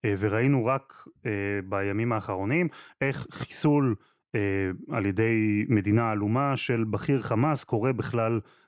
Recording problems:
high frequencies cut off; severe; nothing above 4 kHz

